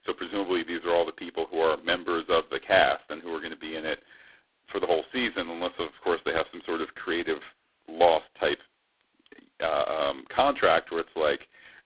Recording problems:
phone-call audio; poor line

